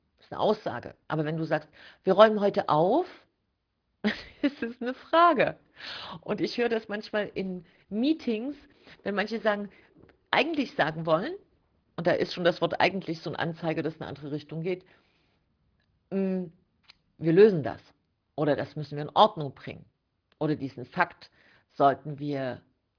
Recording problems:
high frequencies cut off; noticeable; nothing above 5 kHz
garbled, watery; slightly

